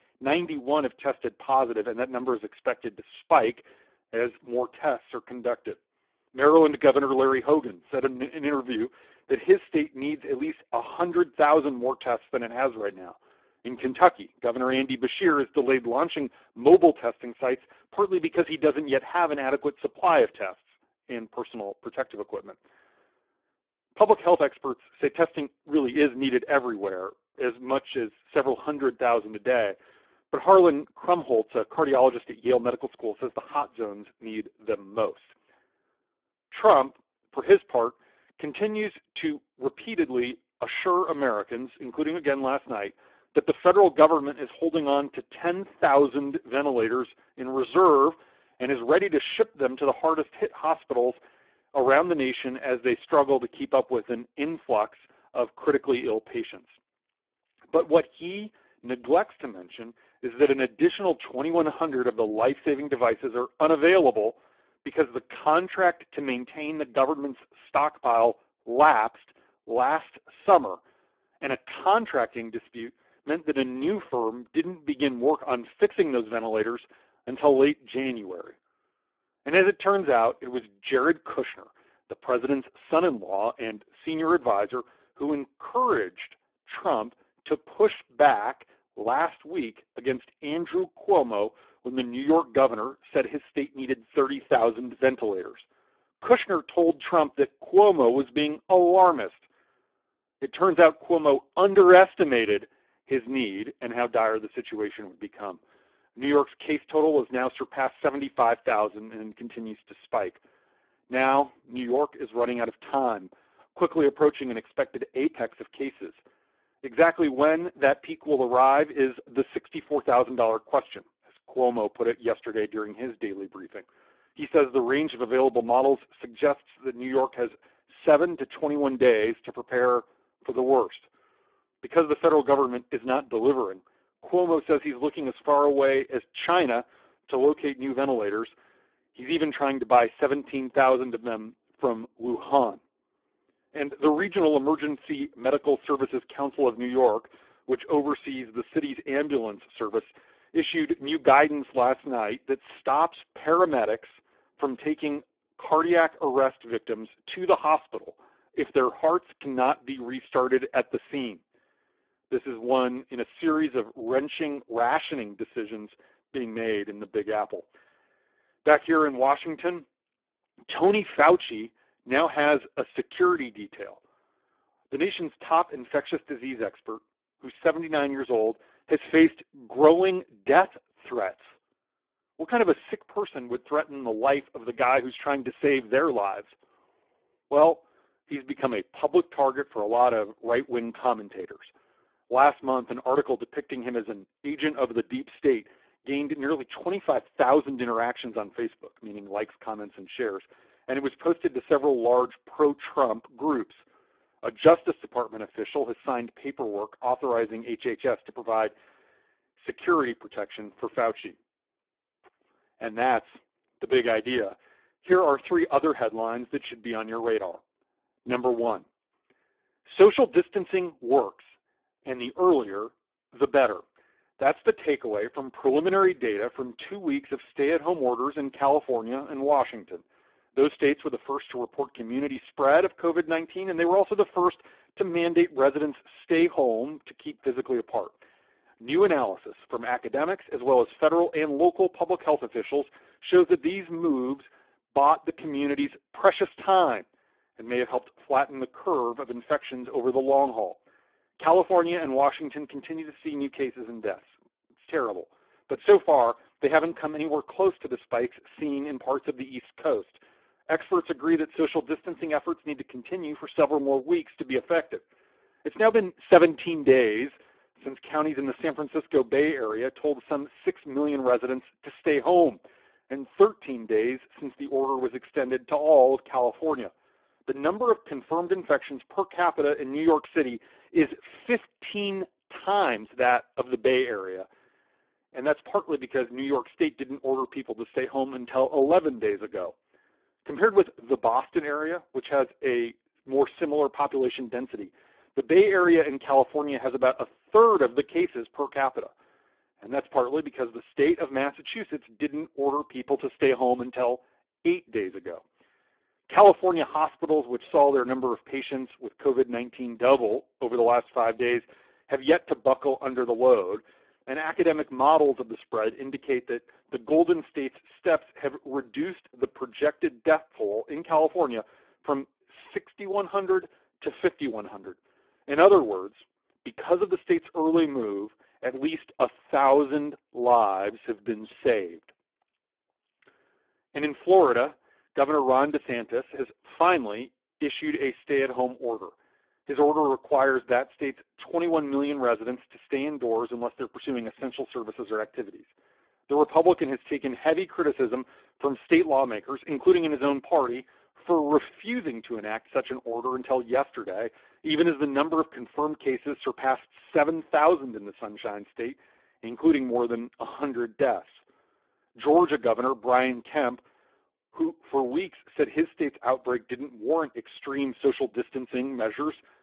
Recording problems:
phone-call audio; poor line

